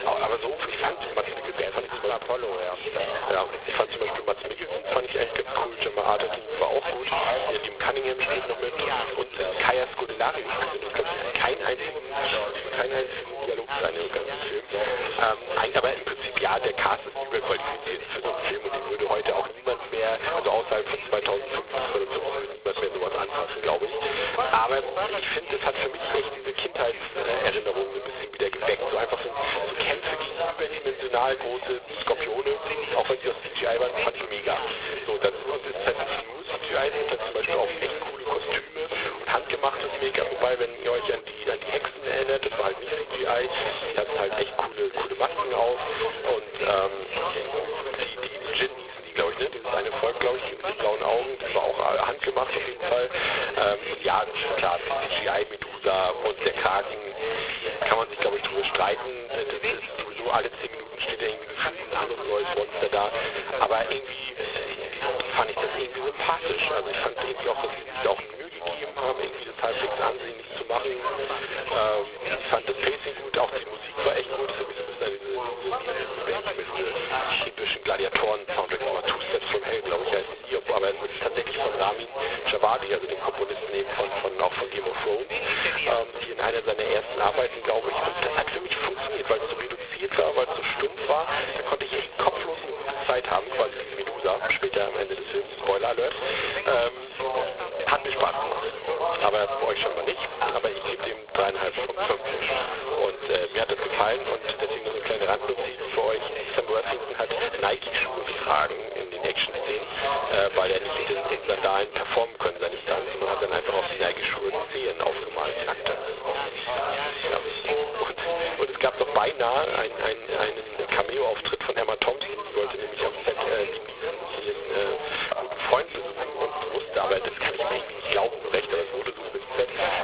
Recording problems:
phone-call audio; poor line; nothing above 4 kHz
squashed, flat; heavily, background pumping
background chatter; loud; throughout; 3 voices, 5 dB below the speech

